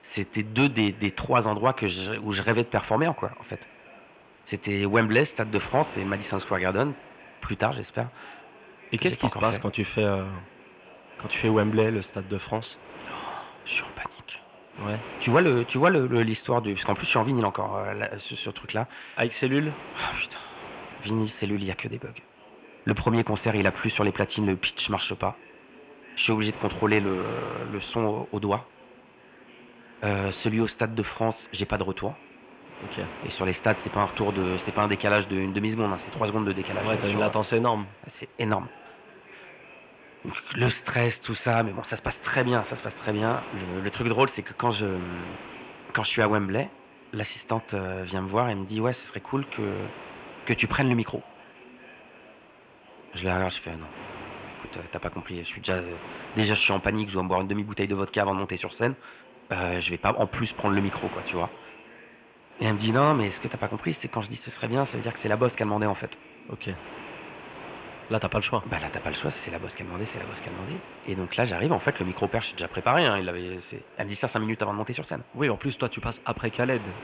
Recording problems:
high frequencies cut off; severe; nothing above 4 kHz
muffled; very slightly; fading above 2.5 kHz
thin; very slightly; fading below 400 Hz
wind noise on the microphone; occasional gusts; 15 dB below the speech
background chatter; faint; throughout; 3 voices, 25 dB below the speech

